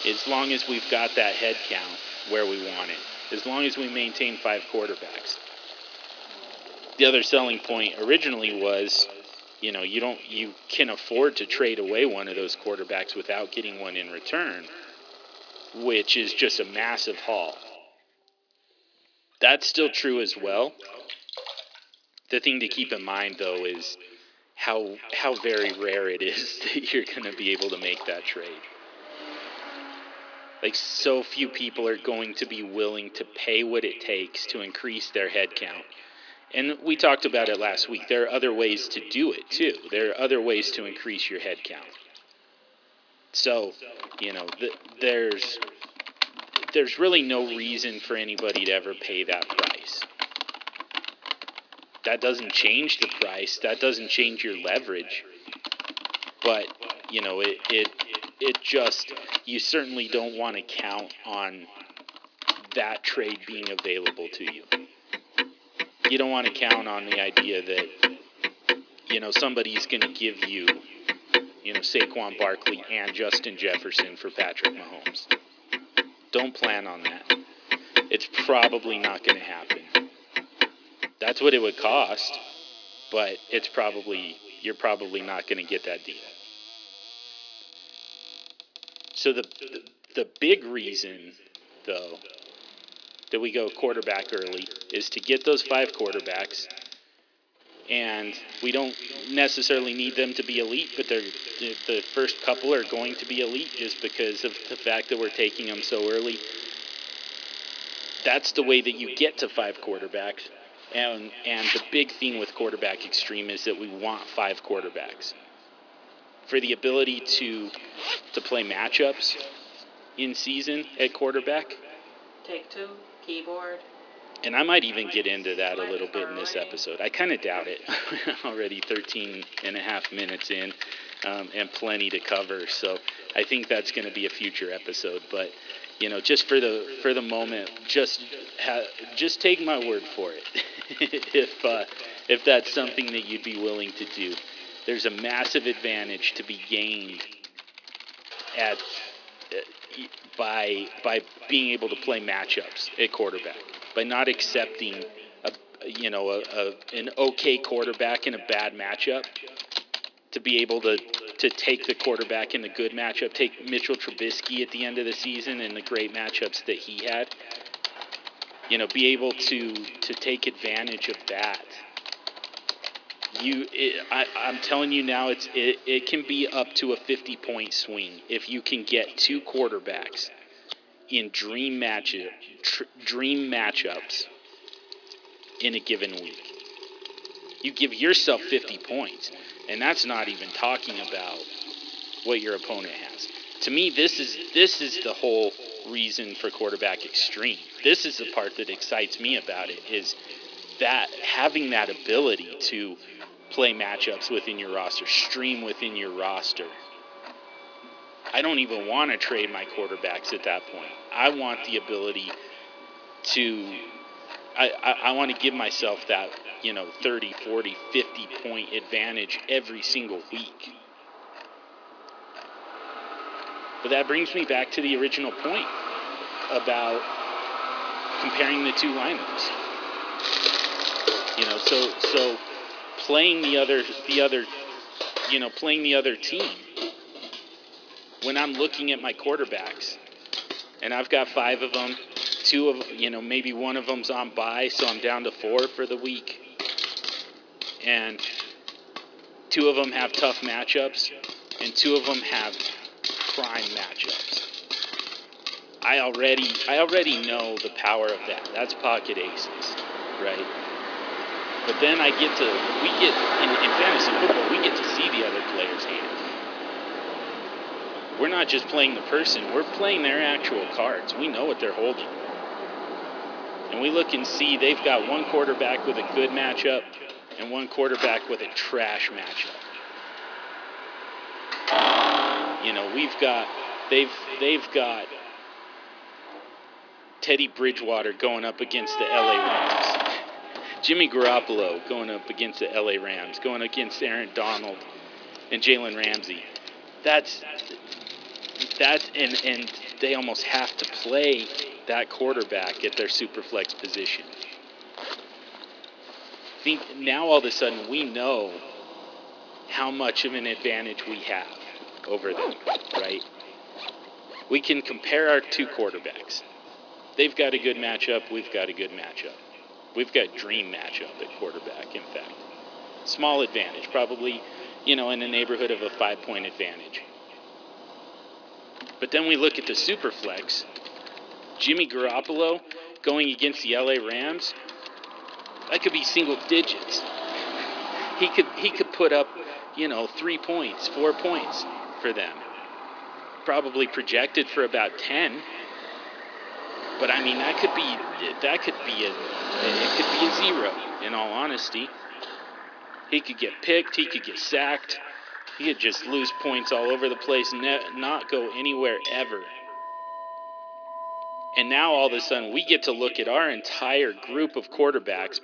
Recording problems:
echo of what is said; noticeable; throughout; 360 ms later, 15 dB below the speech
thin; somewhat; fading below 300 Hz
high frequencies cut off; noticeable; nothing above 5.5 kHz
household noises; loud; throughout; 7 dB below the speech
traffic noise; noticeable; throughout; 10 dB below the speech

